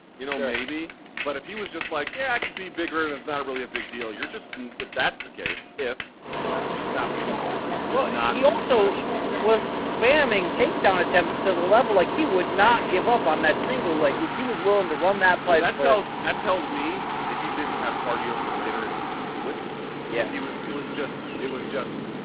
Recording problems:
phone-call audio; poor line; nothing above 4 kHz
traffic noise; loud; throughout; 5 dB below the speech

